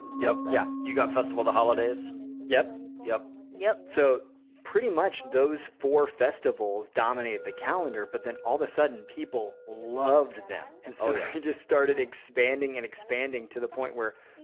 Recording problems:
phone-call audio
background music; noticeable; throughout; 10 dB below the speech
voice in the background; faint; throughout; 25 dB below the speech

